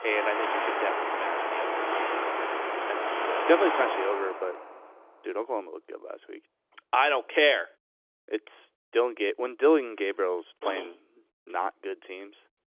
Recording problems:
phone-call audio; nothing above 3.5 kHz
traffic noise; loud; until 4 s; 1 dB below the speech

